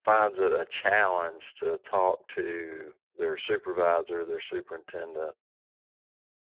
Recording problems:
phone-call audio; poor line

